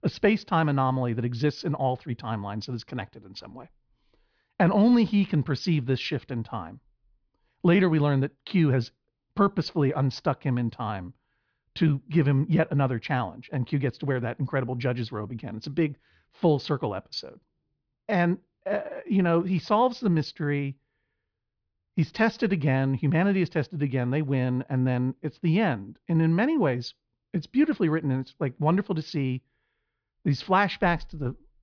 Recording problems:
high frequencies cut off; noticeable; nothing above 5.5 kHz

